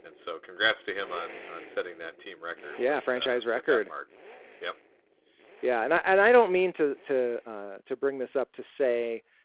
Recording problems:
phone-call audio; nothing above 3.5 kHz
traffic noise; faint; throughout; 20 dB below the speech

